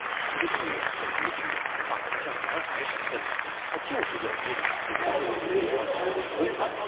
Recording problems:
phone-call audio; poor line; nothing above 3.5 kHz
crowd noise; very loud; throughout; 7 dB above the speech
chatter from many people; noticeable; throughout; 10 dB below the speech

